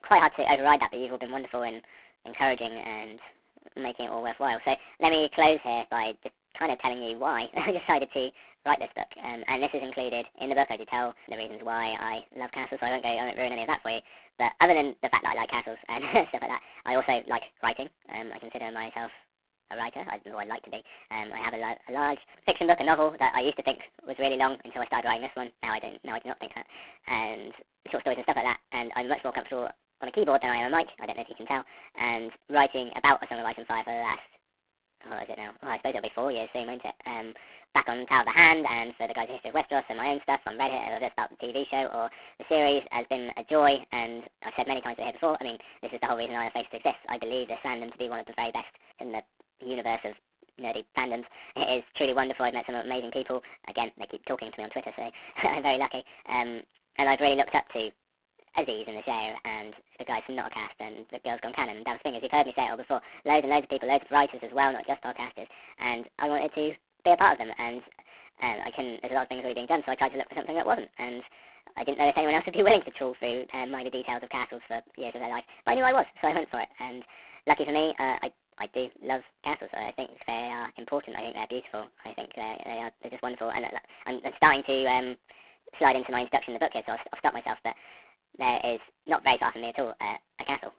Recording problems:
phone-call audio; poor line
wrong speed and pitch; too fast and too high; 1.5 times normal speed

